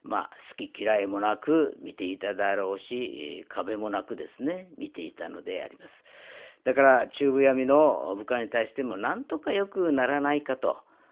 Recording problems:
phone-call audio; nothing above 3.5 kHz

